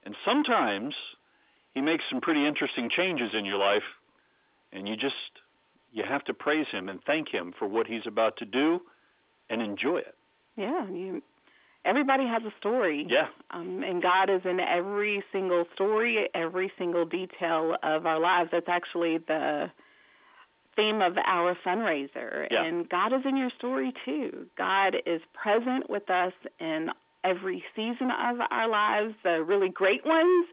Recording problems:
distortion; heavy; 9 dB below the speech
phone-call audio; nothing above 3.5 kHz

